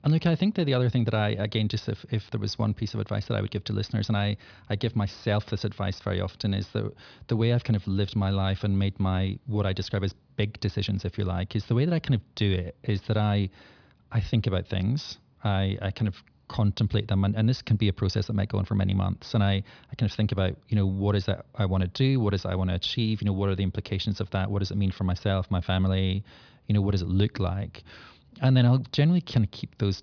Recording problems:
high frequencies cut off; noticeable; nothing above 5.5 kHz

